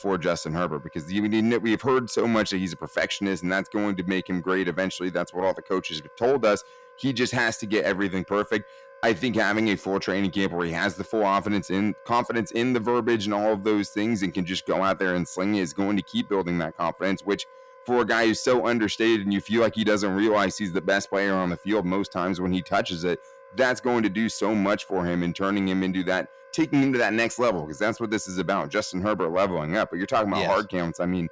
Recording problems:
high frequencies cut off; noticeable; nothing above 8 kHz
distortion; slight; 10 dB below the speech
background music; faint; throughout; 25 dB below the speech

